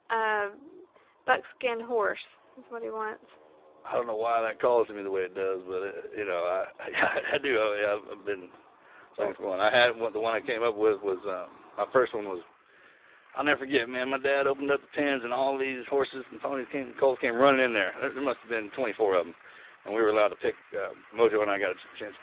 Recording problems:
phone-call audio; poor line; nothing above 3.5 kHz
traffic noise; faint; throughout; 25 dB below the speech

